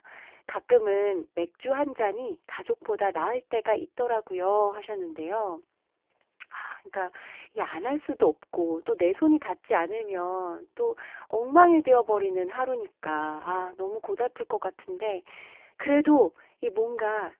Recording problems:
phone-call audio; poor line

